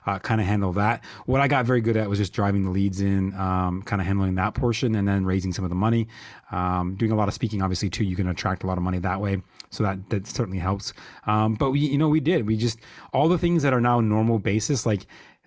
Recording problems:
high frequencies cut off; noticeable; nothing above 8 kHz

